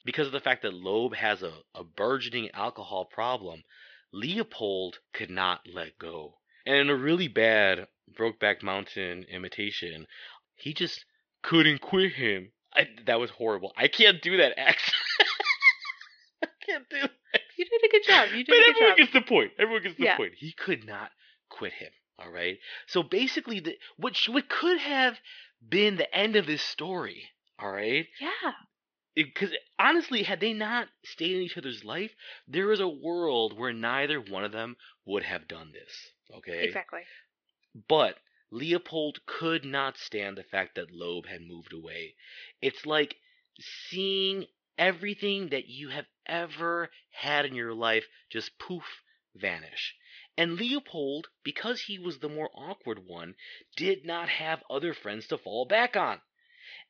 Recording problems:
thin; somewhat; fading below 1 kHz
high frequencies cut off; noticeable; nothing above 5.5 kHz

